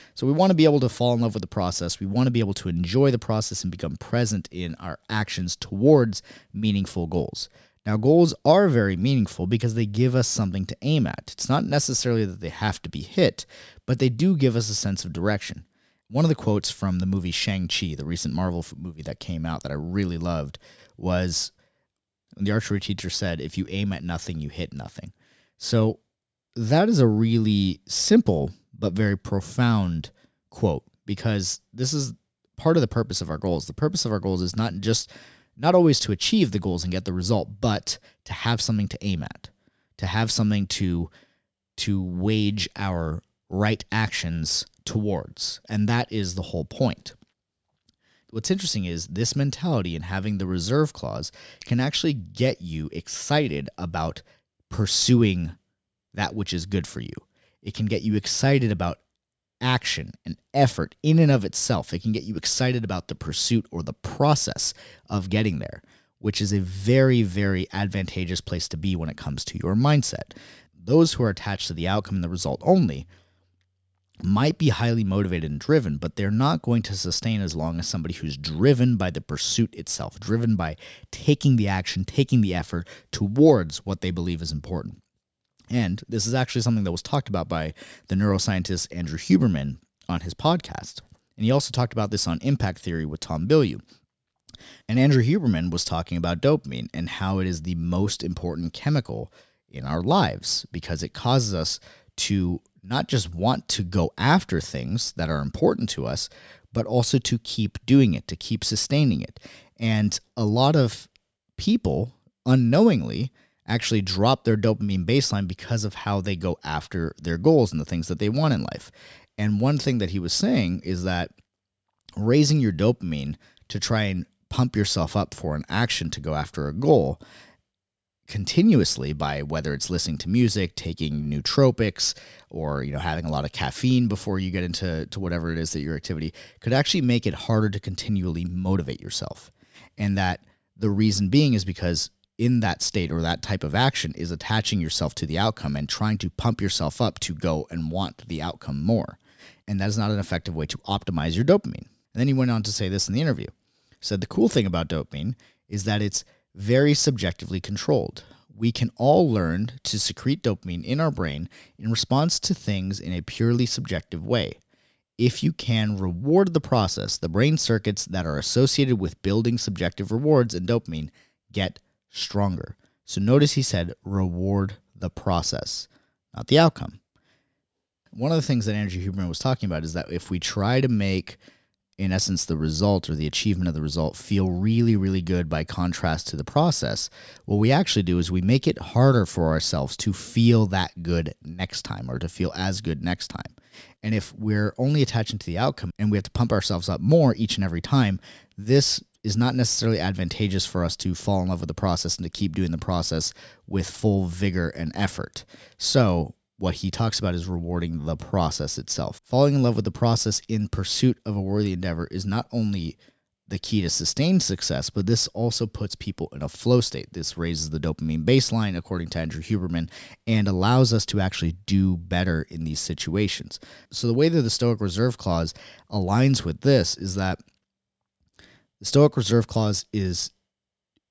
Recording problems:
high frequencies cut off; noticeable; nothing above 8 kHz

